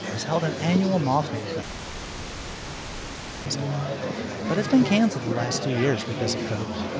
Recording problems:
high frequencies cut off; noticeable; nothing above 8 kHz
murmuring crowd; loud; throughout; 5 dB below the speech
audio cutting out; at 1.5 s for 2 s

